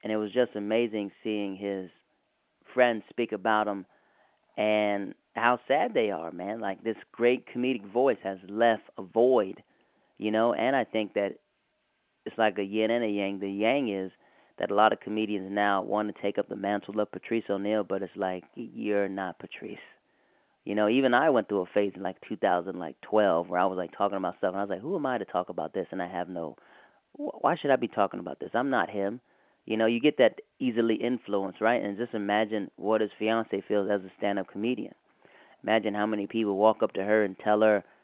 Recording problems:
phone-call audio

